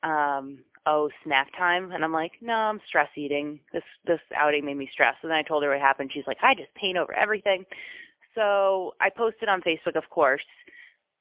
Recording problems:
phone-call audio; poor line; nothing above 3.5 kHz

